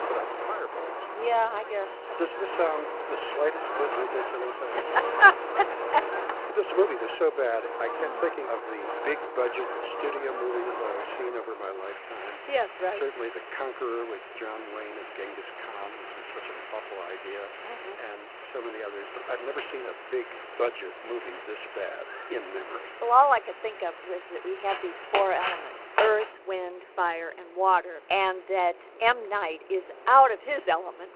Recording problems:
phone-call audio; nothing above 4 kHz
wind in the background; loud; throughout; 8 dB below the speech

